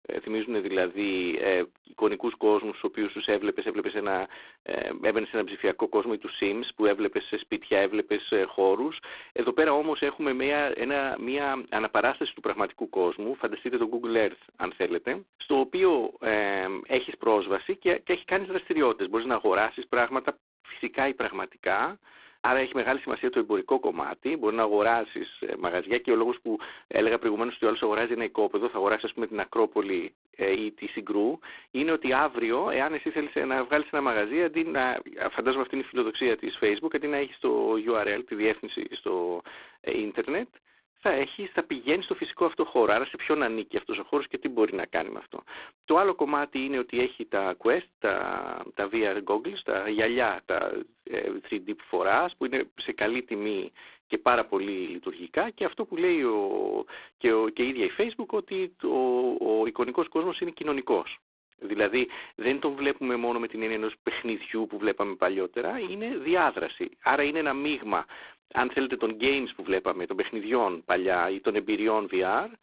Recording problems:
phone-call audio; poor line; nothing above 3.5 kHz

